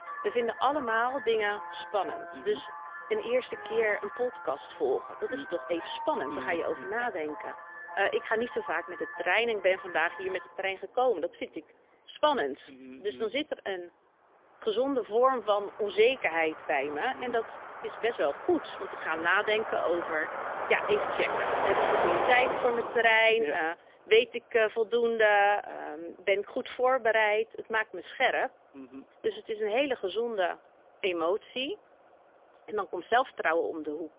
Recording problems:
phone-call audio; poor line; nothing above 3.5 kHz
traffic noise; loud; throughout; 7 dB below the speech

